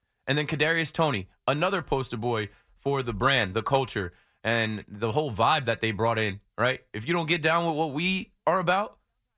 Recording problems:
high frequencies cut off; severe; nothing above 4 kHz

